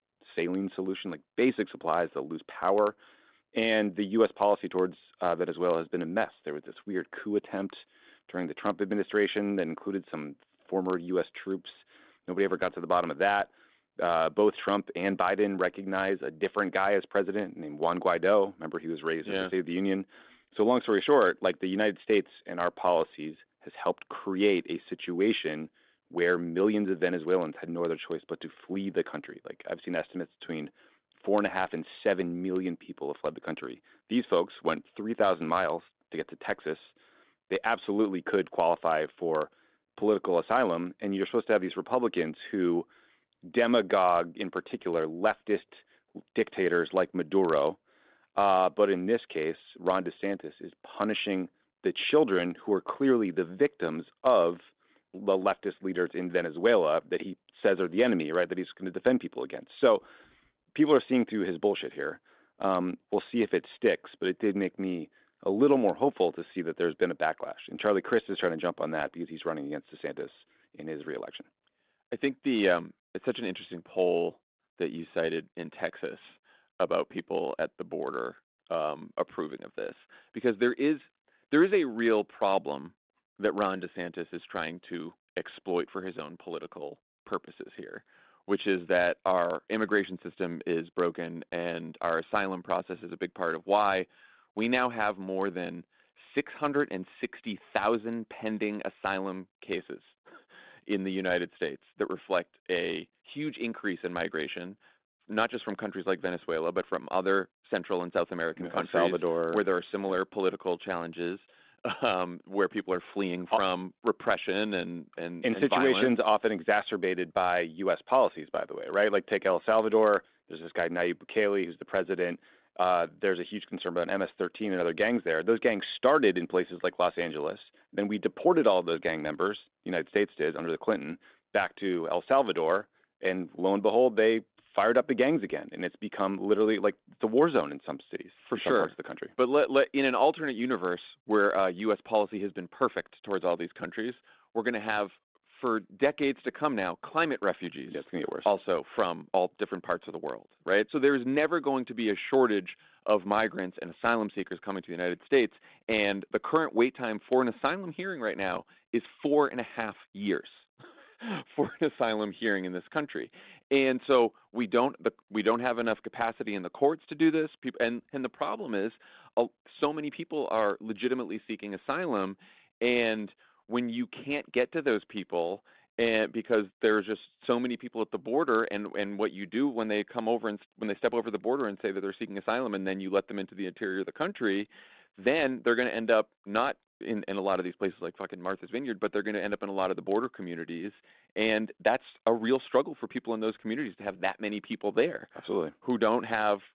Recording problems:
phone-call audio; nothing above 3.5 kHz

